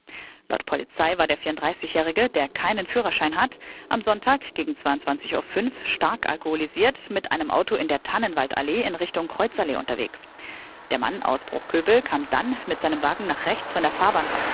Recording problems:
phone-call audio; poor line; nothing above 4 kHz
traffic noise; noticeable; throughout; 15 dB below the speech

